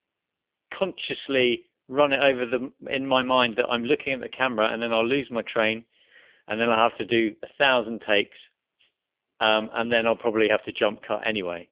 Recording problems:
phone-call audio; poor line; nothing above 3.5 kHz

